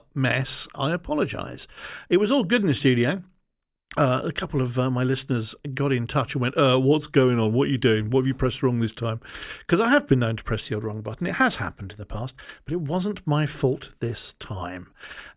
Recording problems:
high frequencies cut off; severe; nothing above 4 kHz

